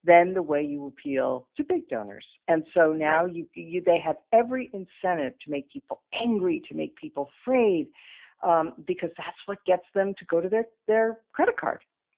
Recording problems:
phone-call audio; poor line

